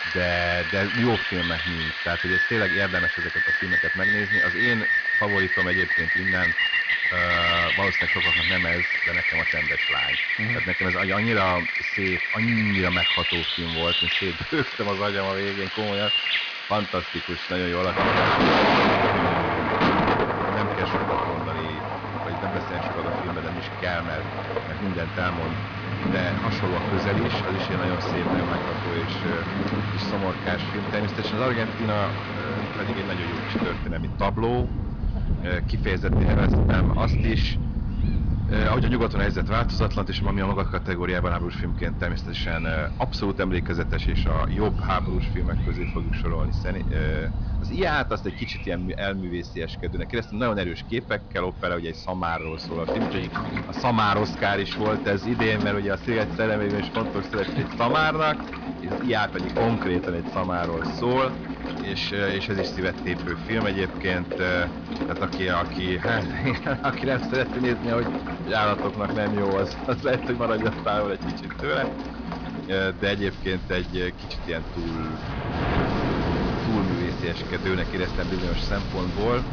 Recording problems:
distortion; heavy; 8% of the sound clipped
high frequencies cut off; noticeable; nothing above 5.5 kHz
rain or running water; very loud; throughout; 1 dB above the speech

